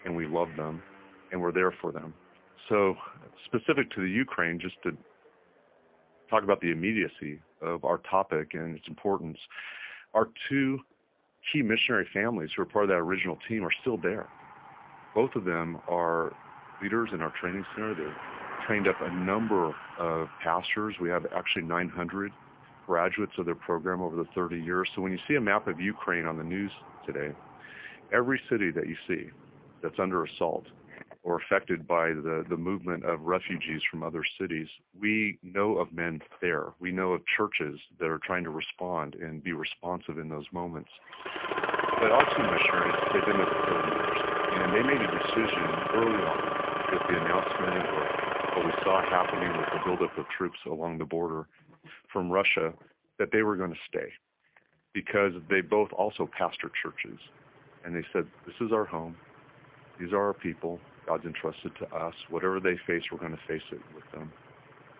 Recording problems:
phone-call audio; poor line; nothing above 3.5 kHz
traffic noise; loud; throughout; as loud as the speech

